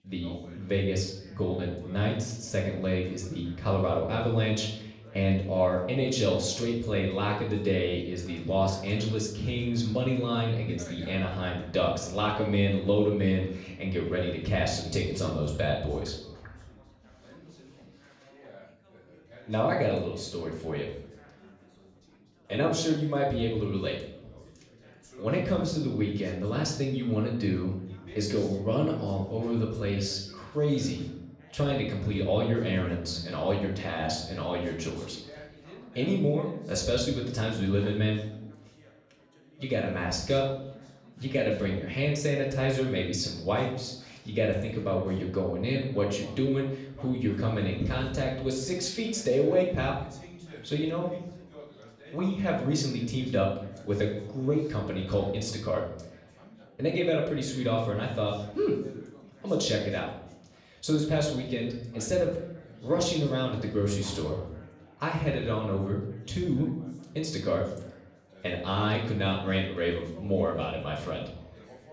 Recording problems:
off-mic speech; far
high frequencies cut off; noticeable; nothing above 8 kHz
room echo; slight; dies away in 0.7 s
background chatter; faint; throughout; 4 voices, 20 dB below the speech

